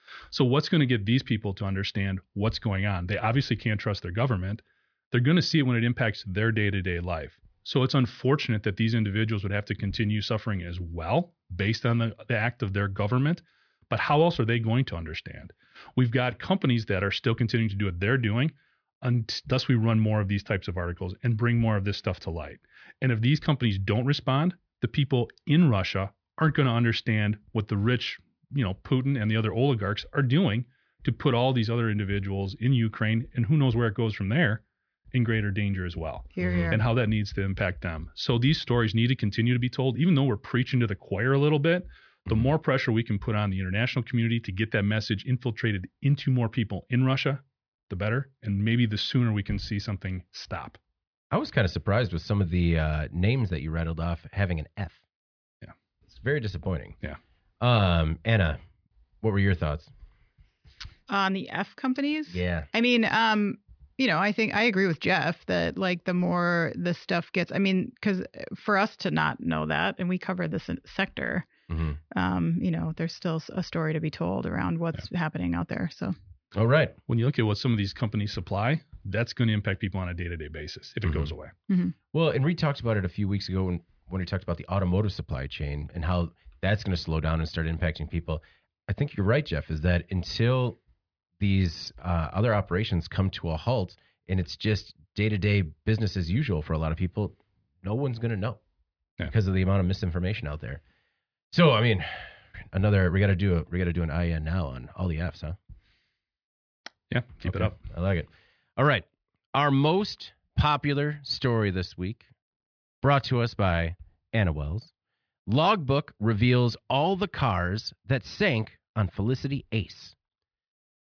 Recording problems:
high frequencies cut off; noticeable; nothing above 5.5 kHz

